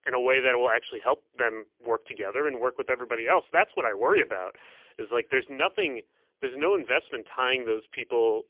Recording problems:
phone-call audio; poor line; nothing above 3 kHz

